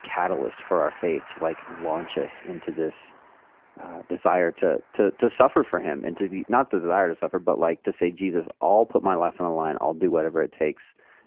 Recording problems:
phone-call audio
traffic noise; faint; throughout; 20 dB below the speech

